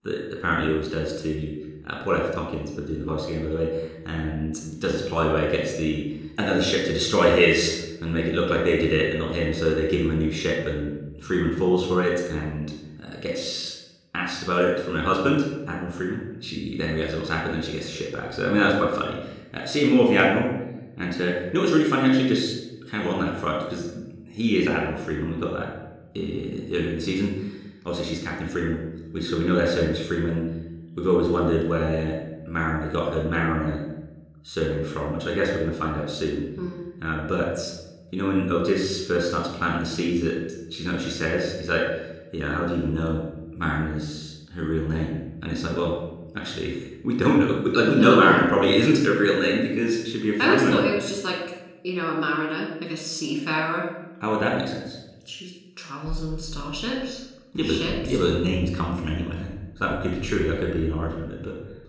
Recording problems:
room echo; noticeable; dies away in 0.8 s
high frequencies cut off; noticeable; nothing above 8 kHz
off-mic speech; somewhat distant

